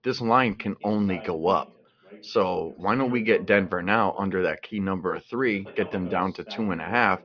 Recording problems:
high frequencies cut off; noticeable; nothing above 5.5 kHz
voice in the background; noticeable; throughout; 20 dB below the speech

